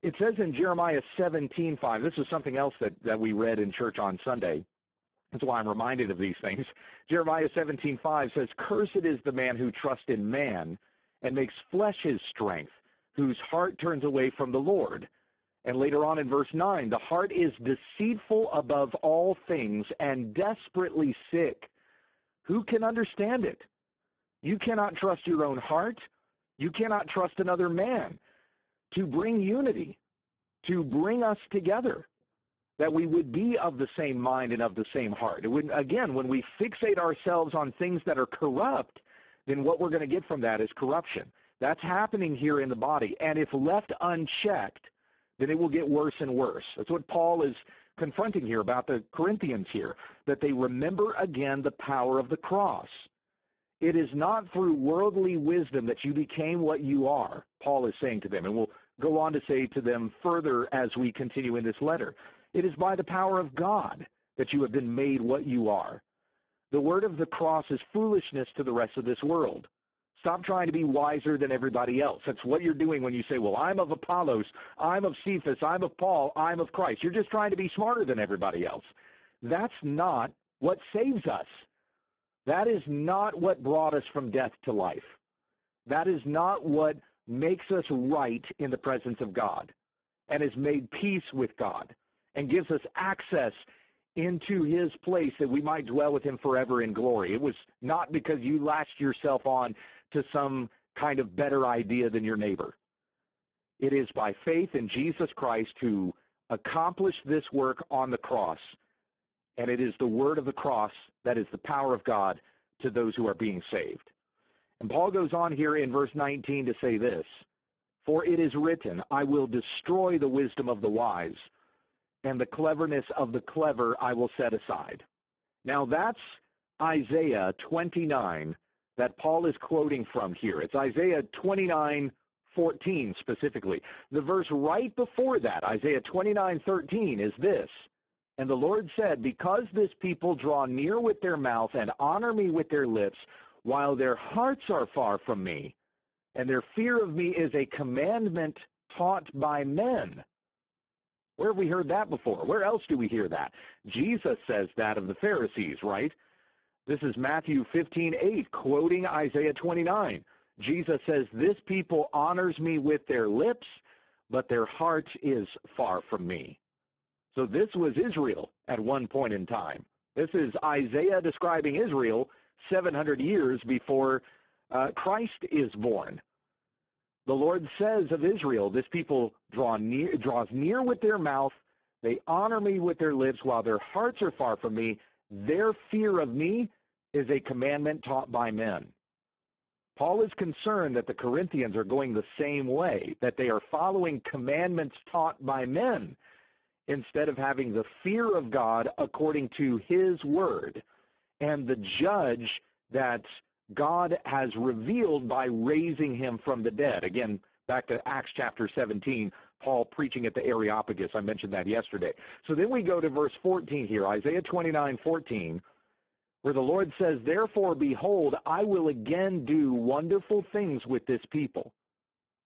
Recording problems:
phone-call audio; poor line

